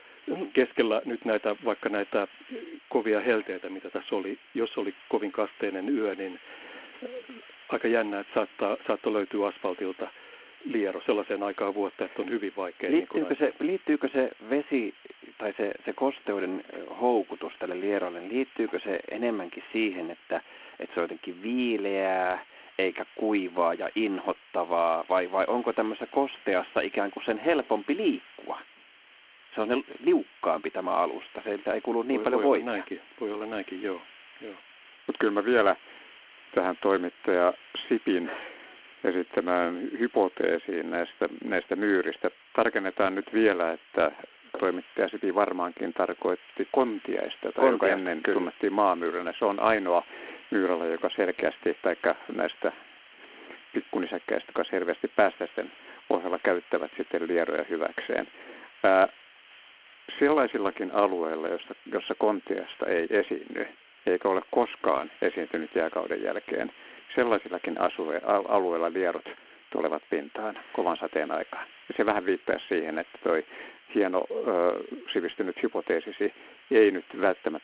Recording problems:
phone-call audio
hiss; faint; throughout; 20 dB below the speech

